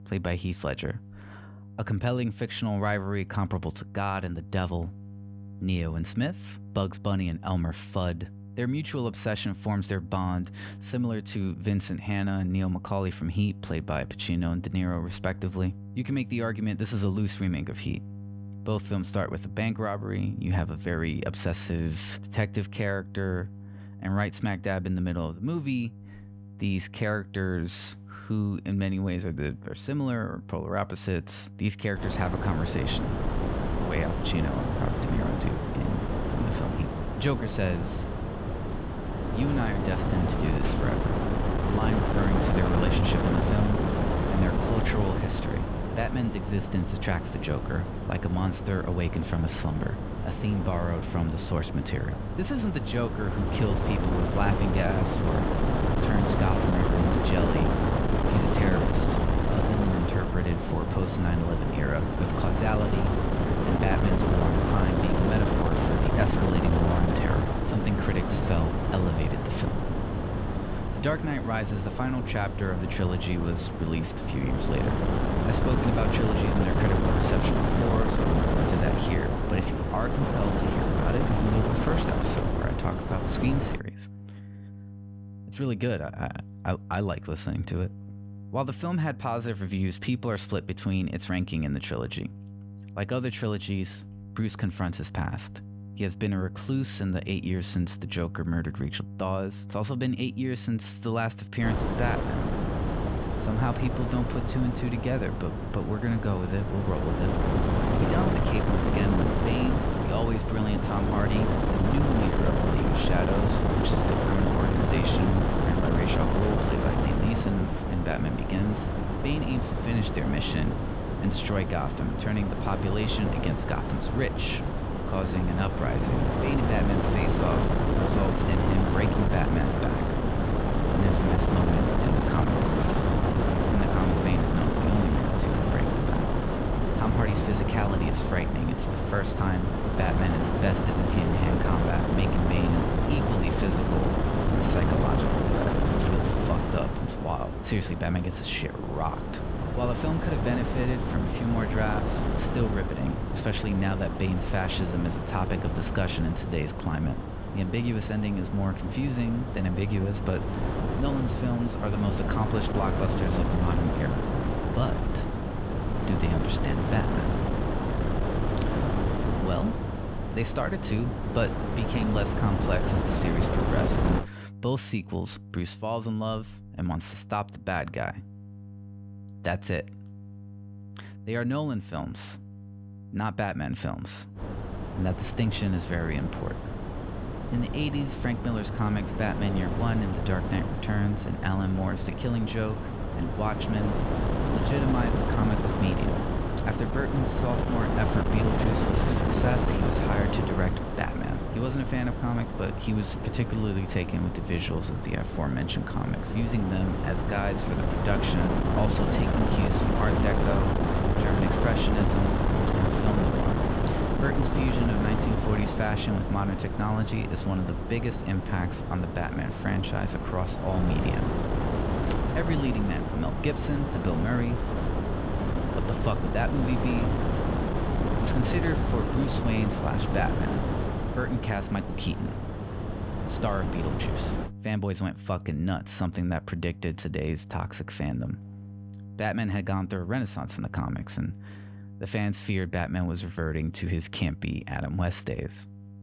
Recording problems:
high frequencies cut off; severe; nothing above 4 kHz
wind noise on the microphone; heavy; from 32 s to 1:24, from 1:42 to 2:54 and from 3:04 to 3:54; 2 dB above the speech
electrical hum; noticeable; throughout; 50 Hz, 20 dB below the speech

